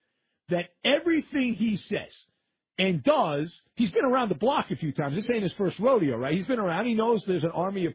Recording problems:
garbled, watery; badly
high frequencies cut off; severe; nothing above 4 kHz

